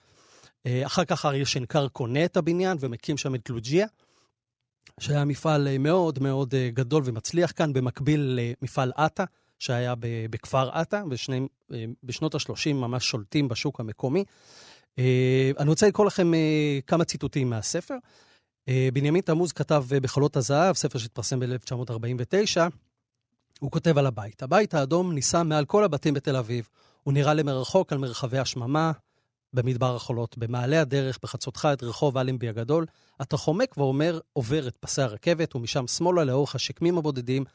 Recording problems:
high frequencies cut off; noticeable; nothing above 8 kHz

